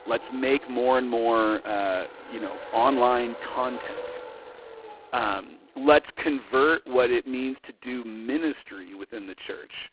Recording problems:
phone-call audio; poor line; nothing above 4 kHz
traffic noise; noticeable; throughout; 15 dB below the speech

